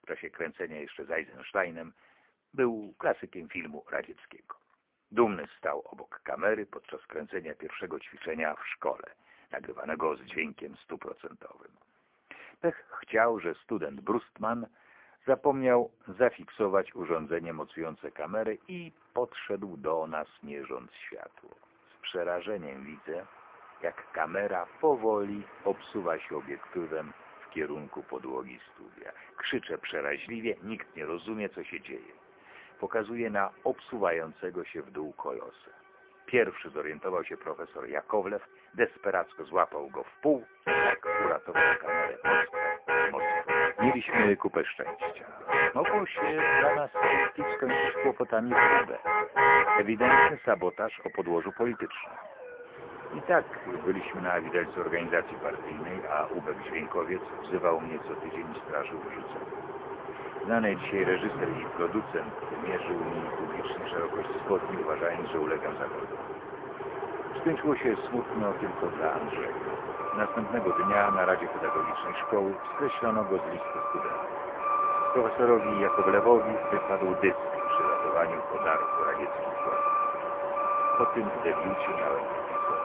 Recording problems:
phone-call audio; poor line
muffled; very; fading above 2 kHz
traffic noise; very loud; throughout; 2 dB above the speech
background music; noticeable; throughout; 20 dB below the speech

